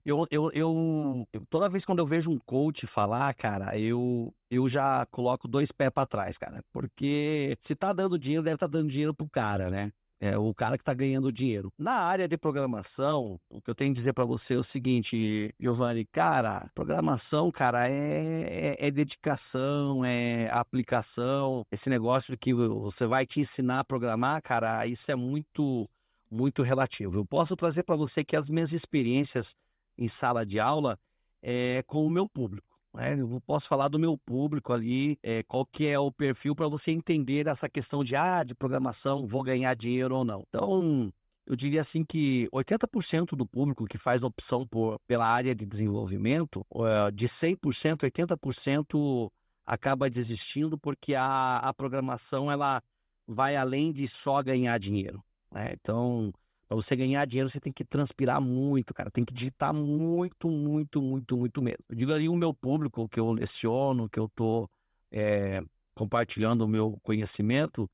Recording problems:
high frequencies cut off; severe; nothing above 4 kHz

